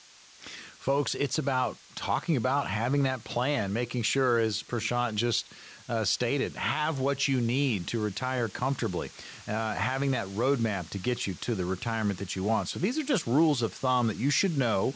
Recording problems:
high frequencies cut off; noticeable; nothing above 8 kHz
hiss; noticeable; throughout; 20 dB below the speech

